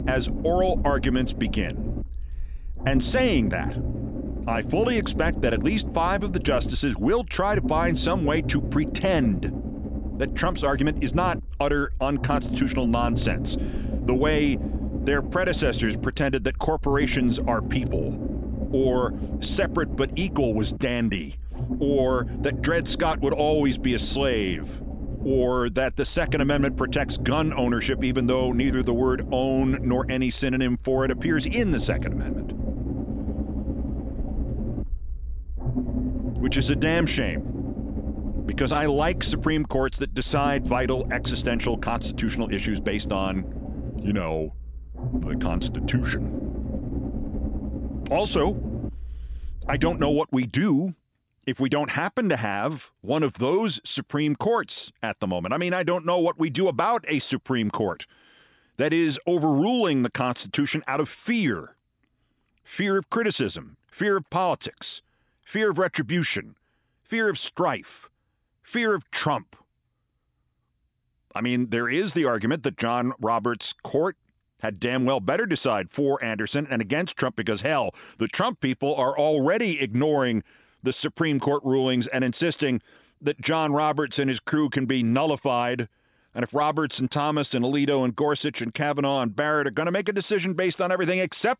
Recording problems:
high frequencies cut off; severe; nothing above 4 kHz
low rumble; noticeable; until 50 s; 10 dB below the speech

